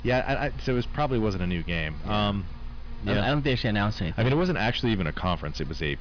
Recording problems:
high frequencies cut off; noticeable; nothing above 5.5 kHz
distortion; slight; 7% of the sound clipped
electrical hum; very faint; throughout; 60 Hz, 20 dB below the speech

